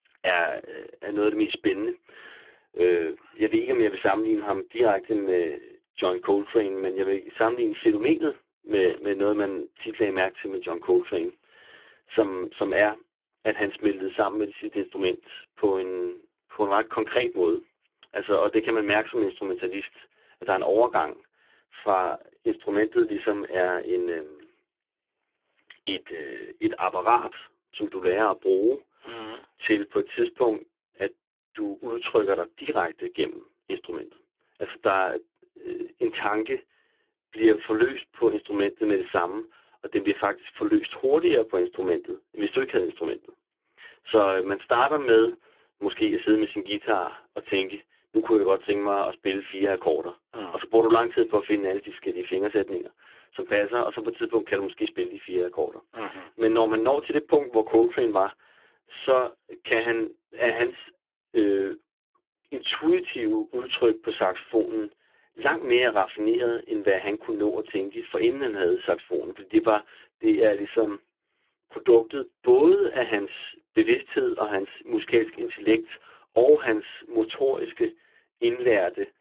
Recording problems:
phone-call audio; poor line

